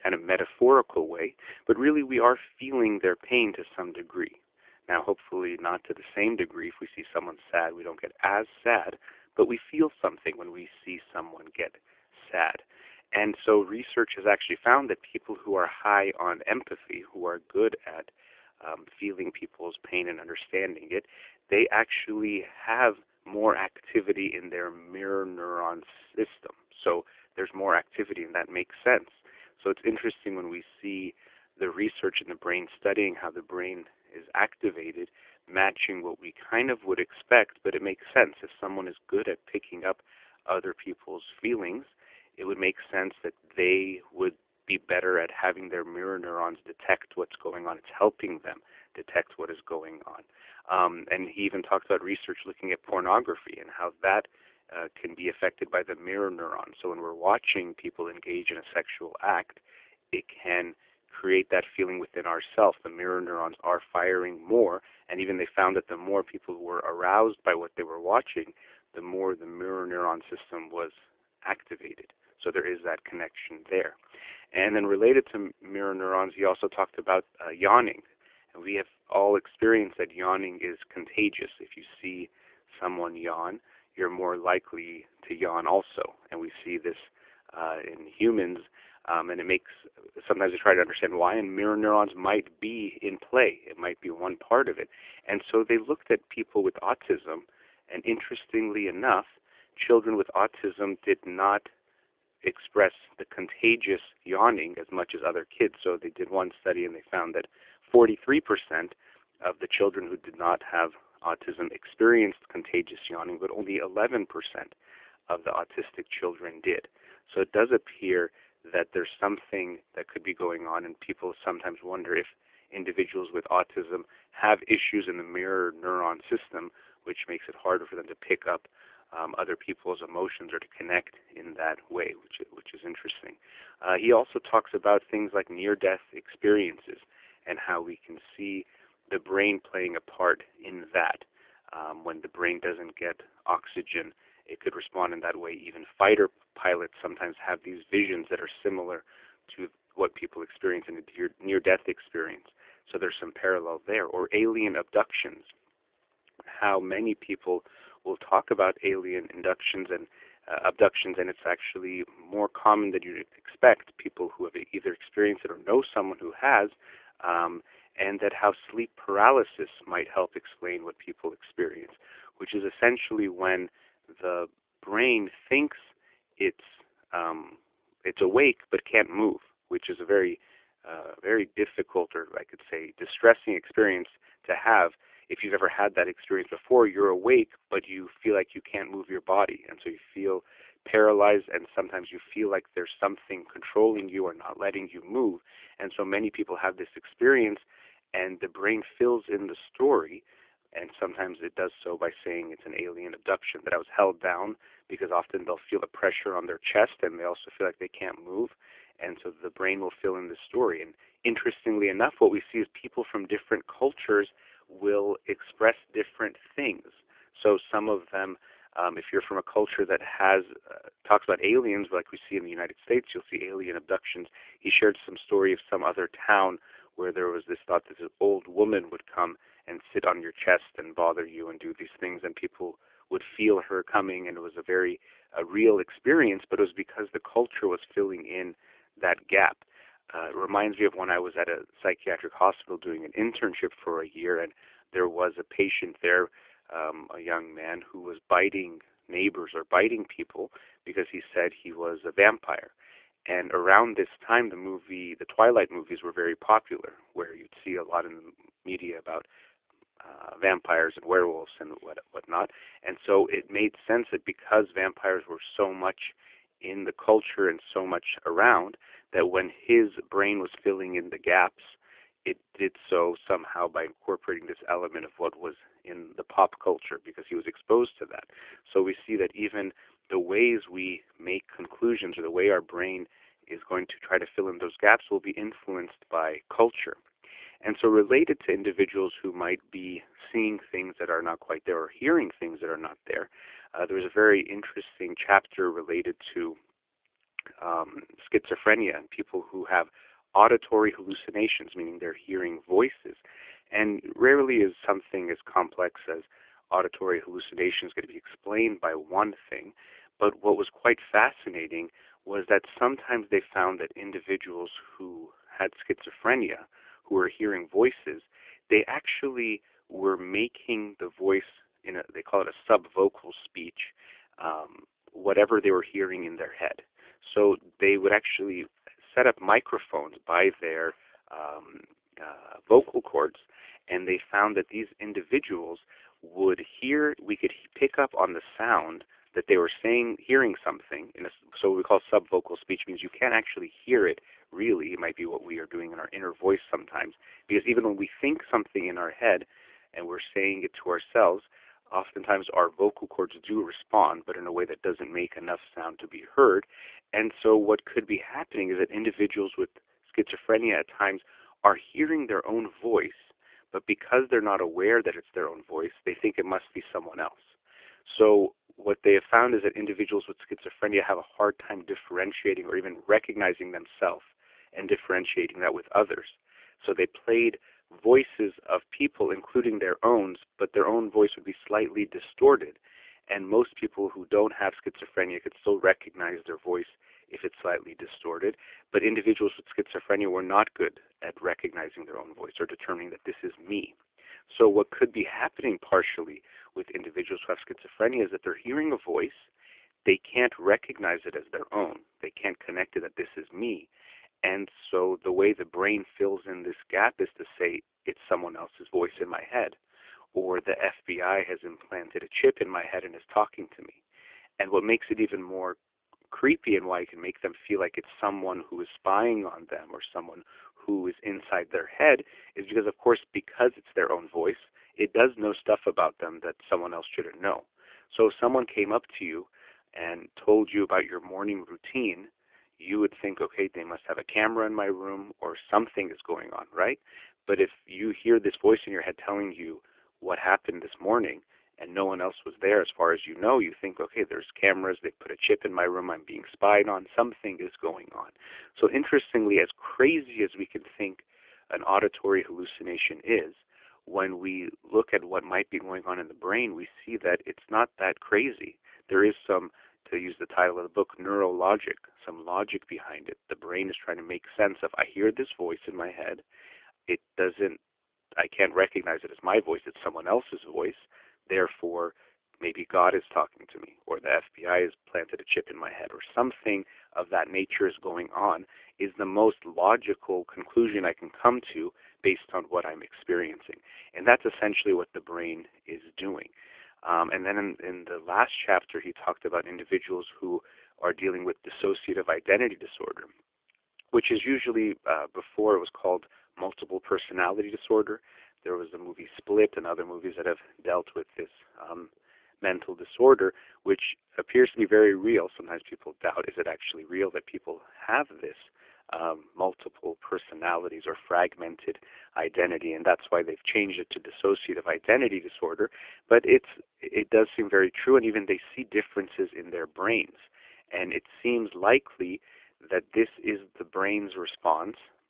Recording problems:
phone-call audio

